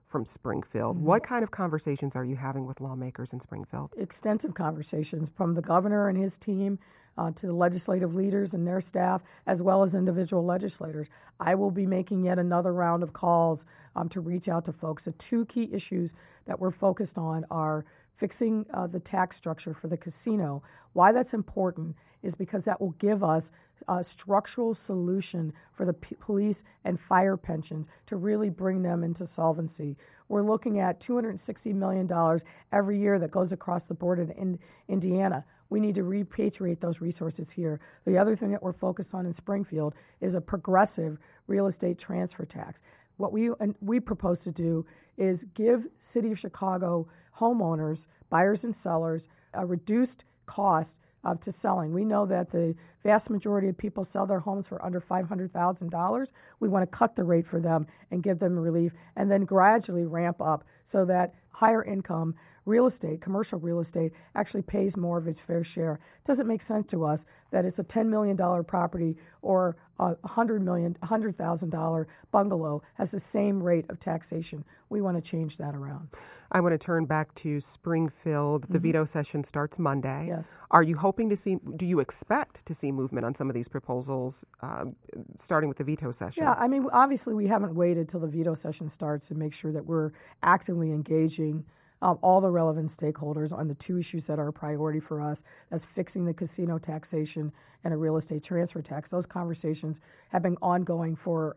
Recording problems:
high frequencies cut off; severe; nothing above 4 kHz
muffled; very slightly; fading above 1.5 kHz

